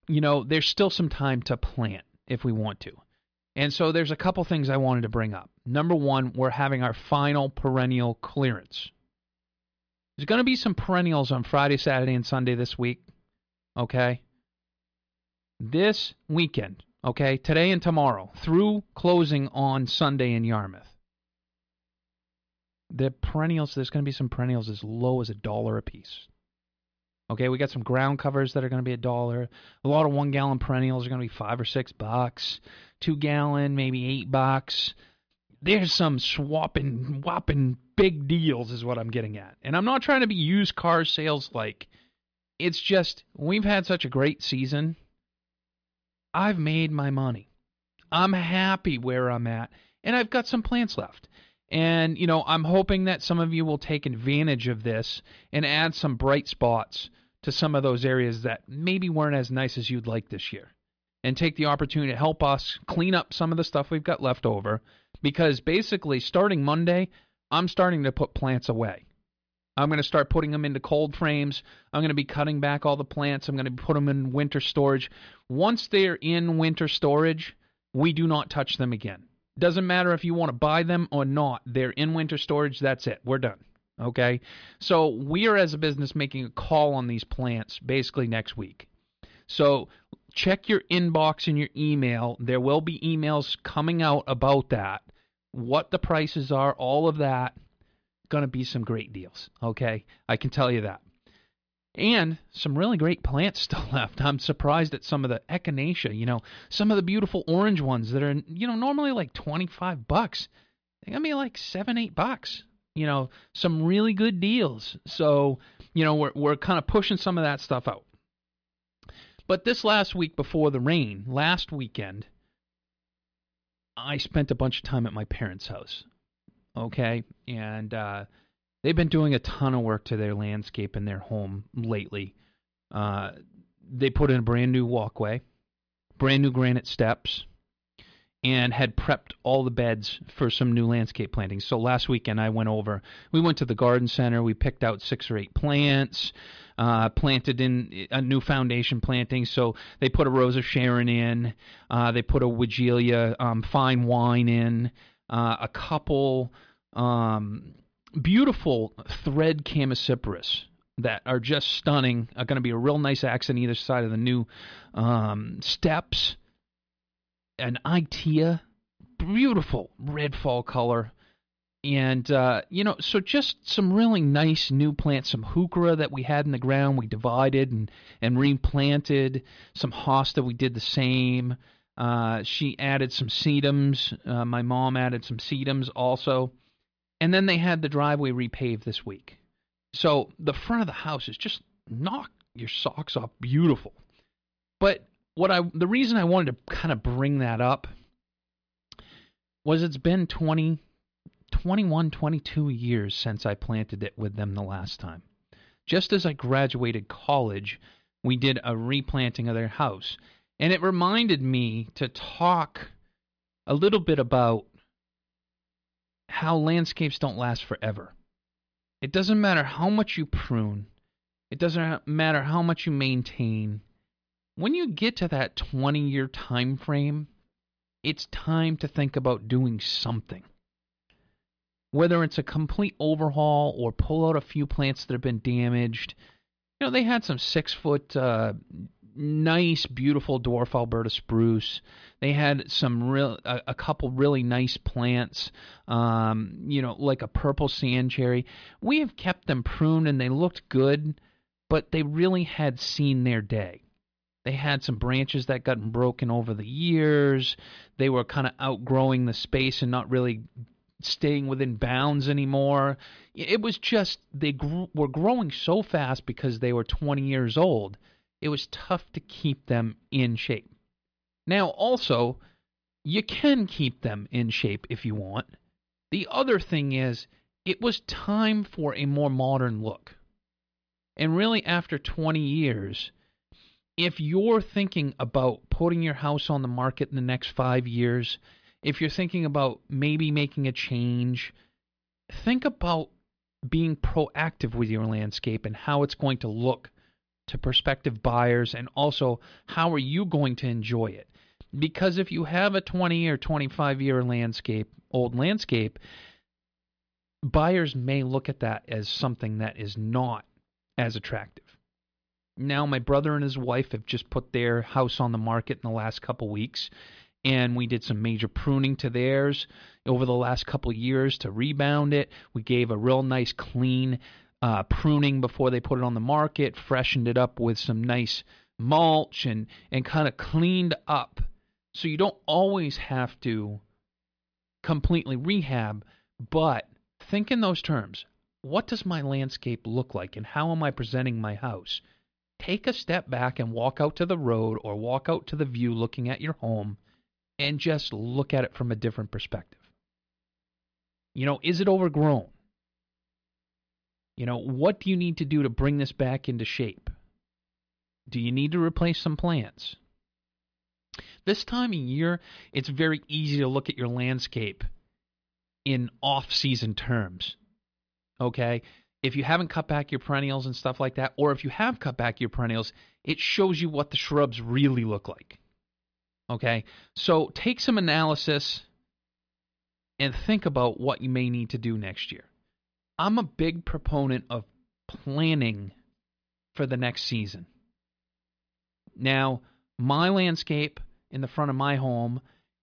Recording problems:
high frequencies cut off; noticeable; nothing above 5.5 kHz

